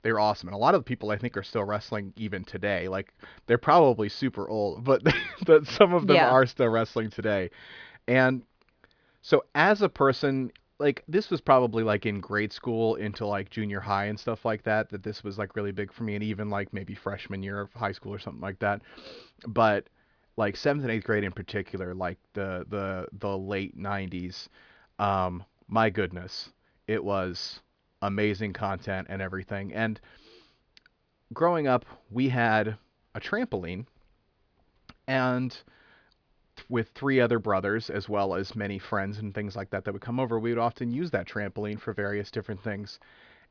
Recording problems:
high frequencies cut off; noticeable; nothing above 5.5 kHz

